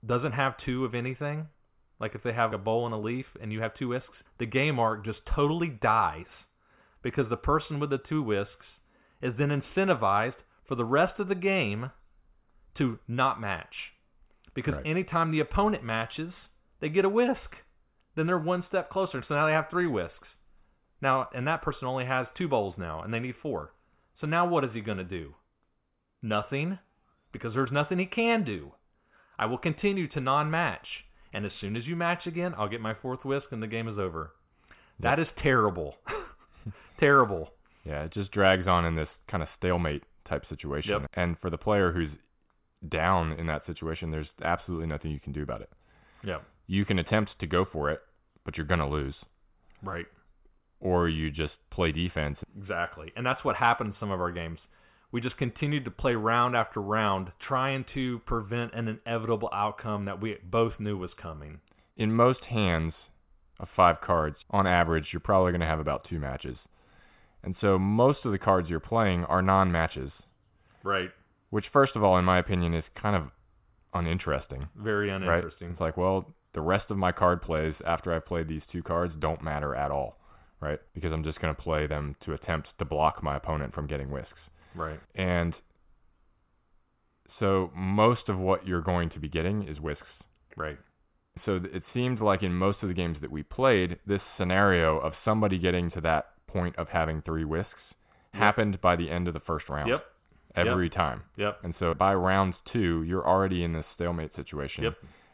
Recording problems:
high frequencies cut off; severe; nothing above 4 kHz

